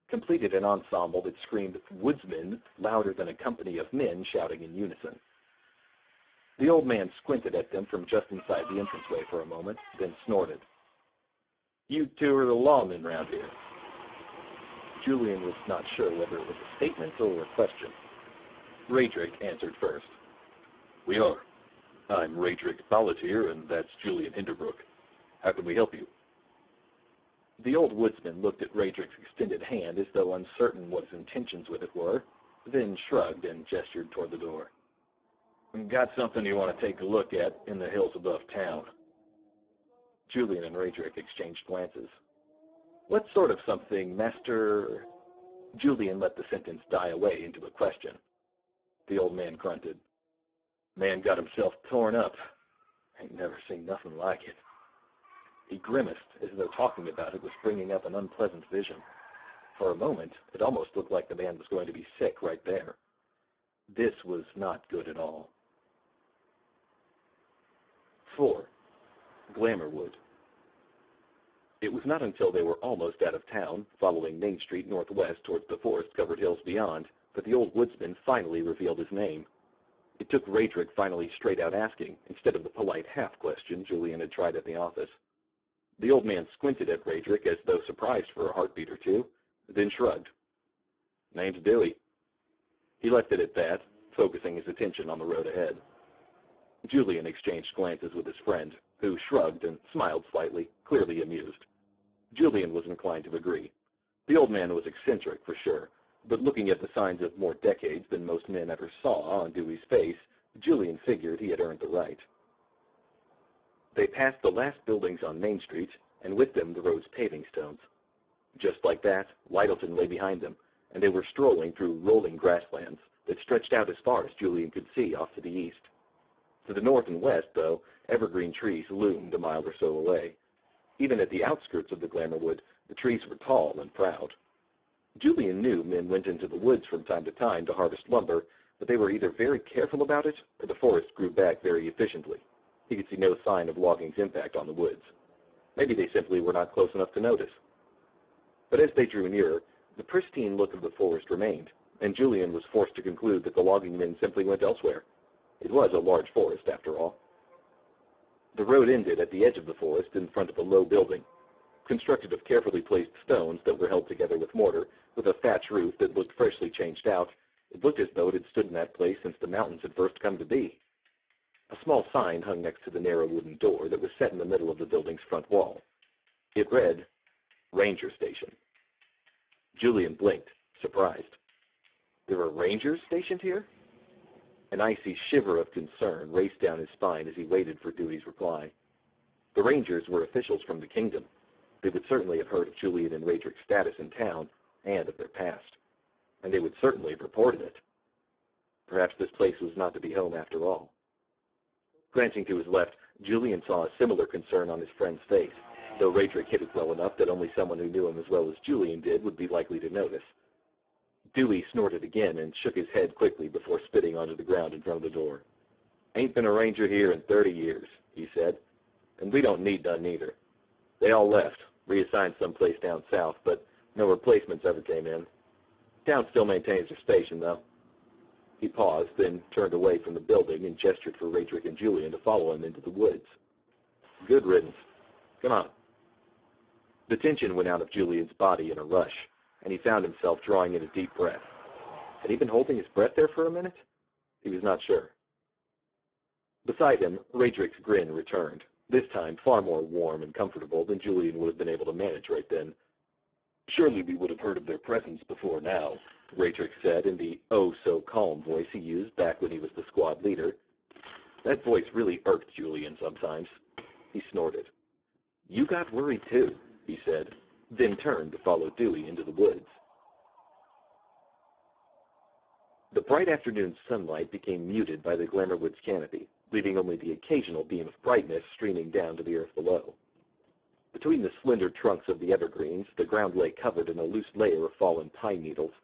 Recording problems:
phone-call audio; poor line
traffic noise; faint; throughout; 25 dB below the speech

